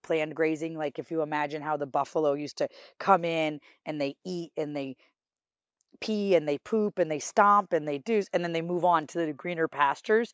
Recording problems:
high frequencies cut off; noticeable; nothing above 8 kHz

